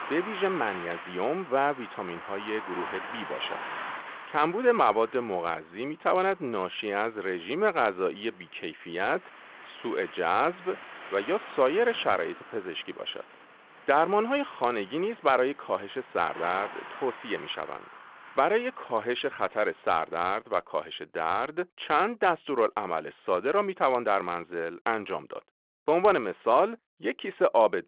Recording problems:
phone-call audio
traffic noise; noticeable; until 20 s; 15 dB below the speech

